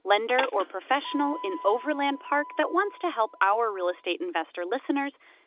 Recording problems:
phone-call audio; nothing above 3.5 kHz
traffic noise; noticeable; throughout; 10 dB below the speech

